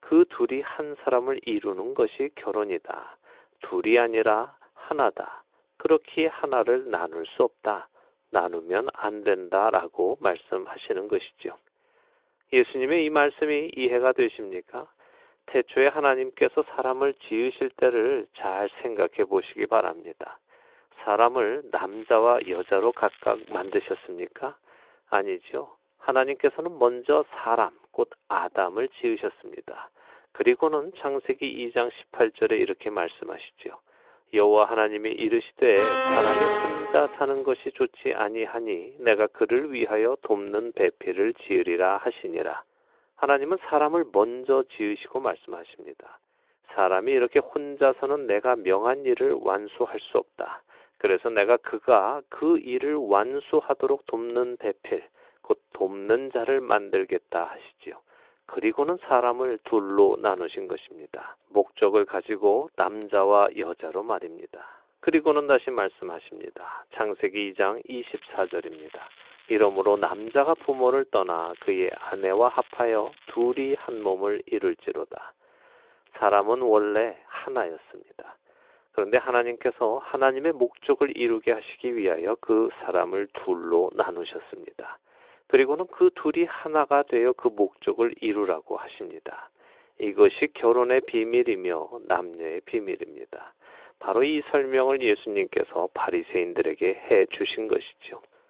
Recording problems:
phone-call audio; nothing above 3.5 kHz
crackling; faint; from 22 to 24 s, from 1:08 to 1:11 and from 1:11 to 1:14; 25 dB below the speech
alarm; loud; from 36 to 37 s; peak 3 dB above the speech

